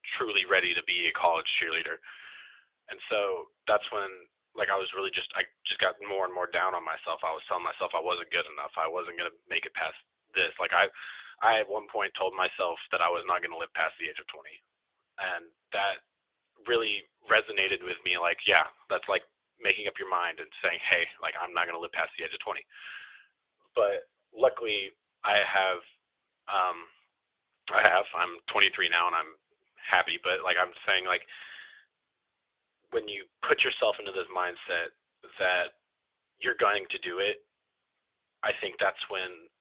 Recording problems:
thin; very; fading below 700 Hz
phone-call audio; nothing above 3.5 kHz

